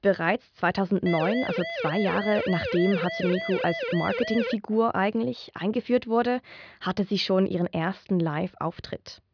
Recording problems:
high frequencies cut off; noticeable; nothing above 5.5 kHz
siren; noticeable; from 1 to 4.5 s; peak 3 dB below the speech

